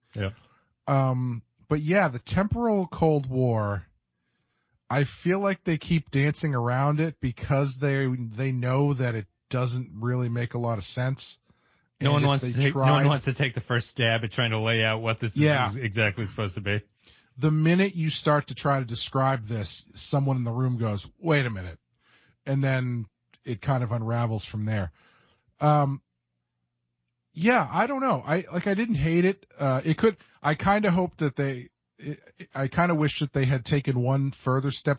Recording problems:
high frequencies cut off; severe; nothing above 4 kHz
garbled, watery; slightly

